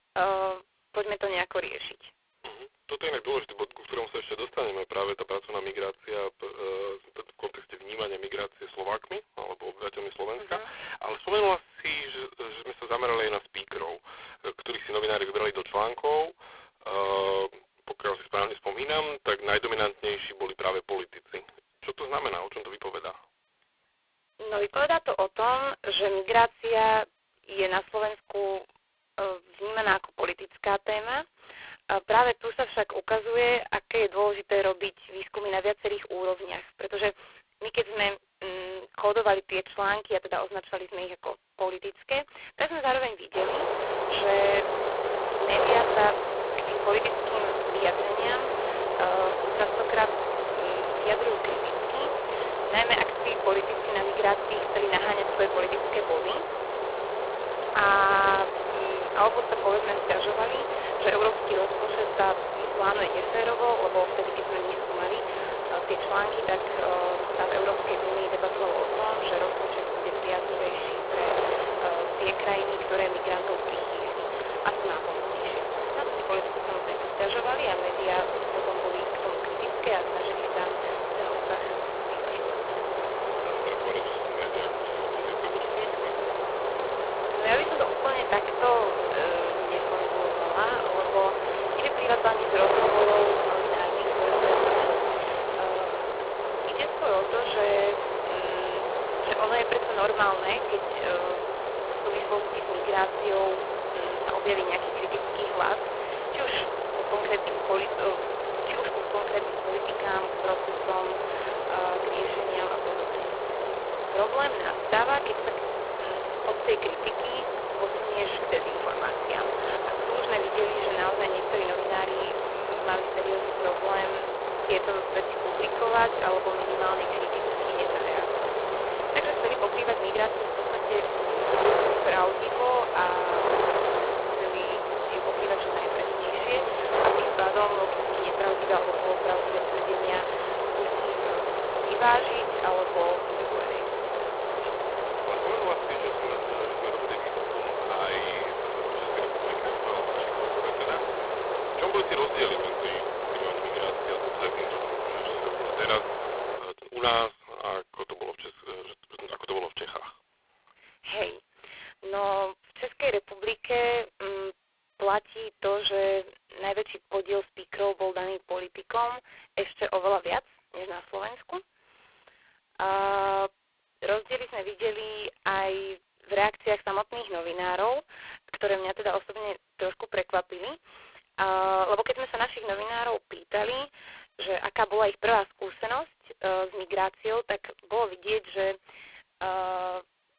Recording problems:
phone-call audio; poor line; nothing above 4 kHz
wind noise on the microphone; heavy; from 43 s to 2:37; as loud as the speech

